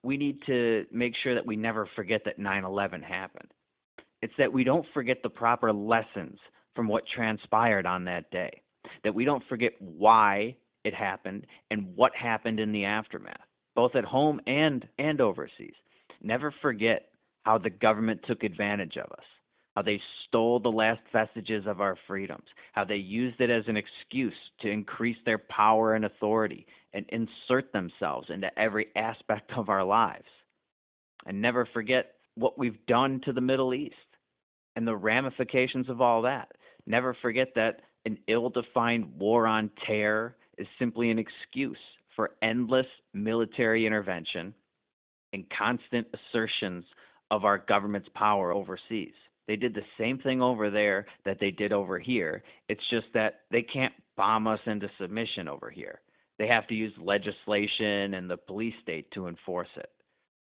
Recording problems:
phone-call audio

